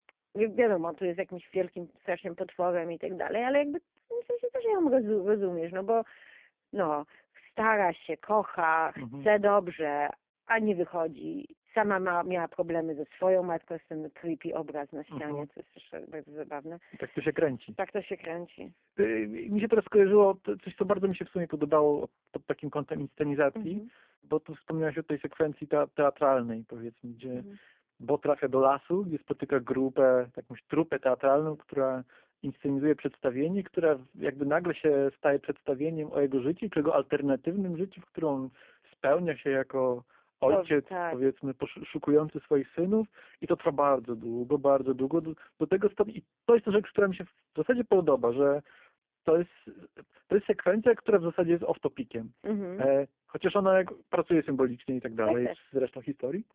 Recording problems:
phone-call audio; poor line

